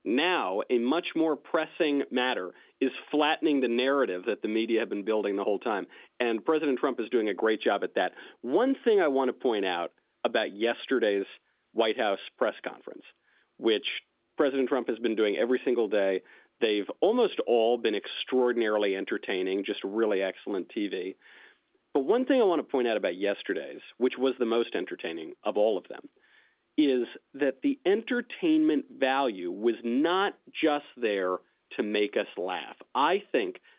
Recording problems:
phone-call audio; nothing above 3.5 kHz

